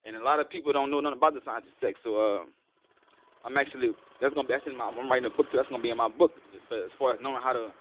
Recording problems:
phone-call audio
traffic noise; faint; throughout; 25 dB below the speech

